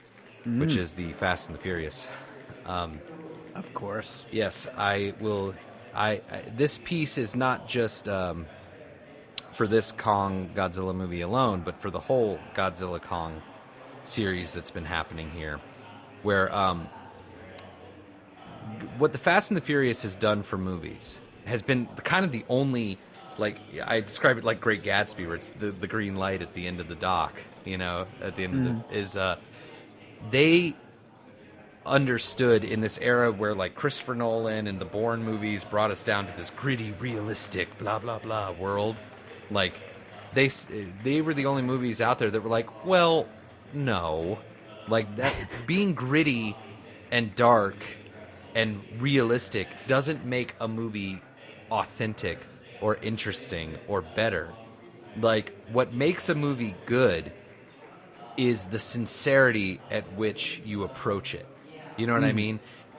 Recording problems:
high frequencies cut off; severe; nothing above 4 kHz
garbled, watery; slightly
murmuring crowd; noticeable; throughout; 20 dB below the speech

